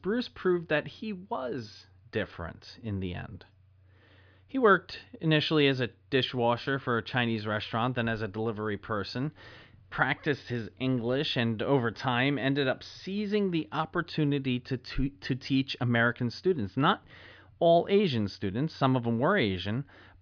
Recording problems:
high frequencies cut off; noticeable; nothing above 5.5 kHz

